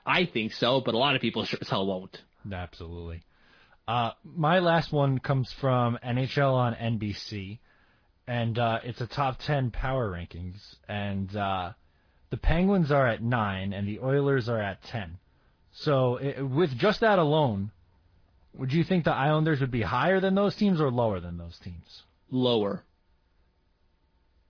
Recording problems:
high frequencies cut off; noticeable; nothing above 5 kHz
garbled, watery; slightly

